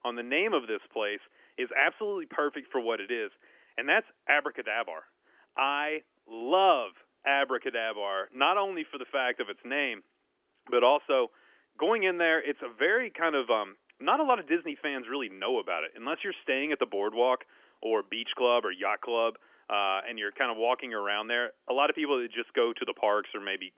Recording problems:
phone-call audio; nothing above 3.5 kHz

